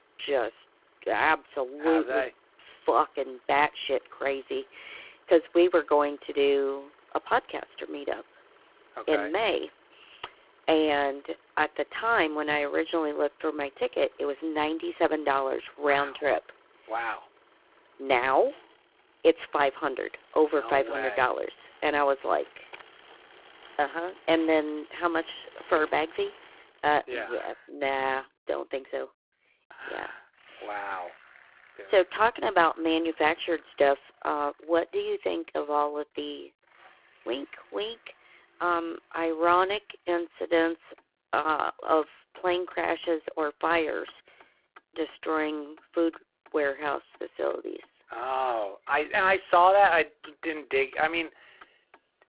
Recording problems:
phone-call audio; poor line
traffic noise; faint; throughout; 30 dB below the speech

